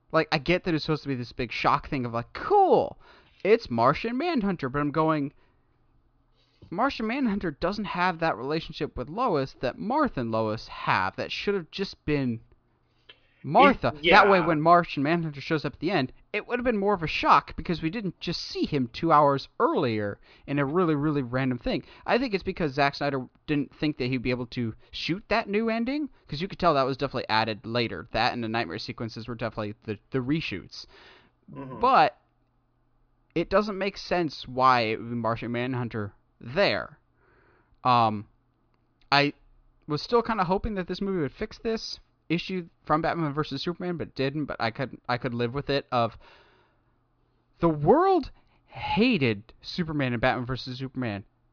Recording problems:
high frequencies cut off; noticeable; nothing above 5.5 kHz

